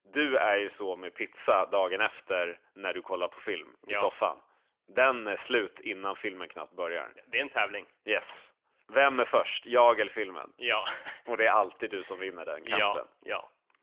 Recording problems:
phone-call audio; nothing above 3 kHz

